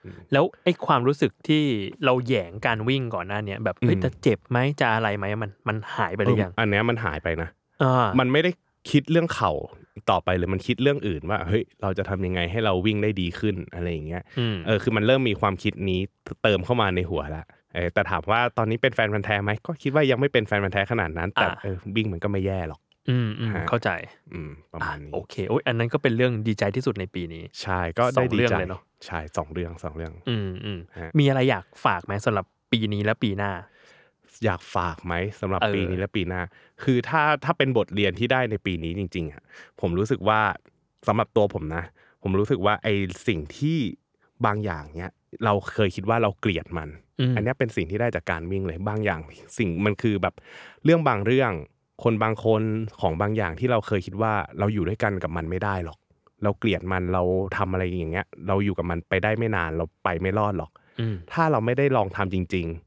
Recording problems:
high frequencies cut off; noticeable; nothing above 8 kHz

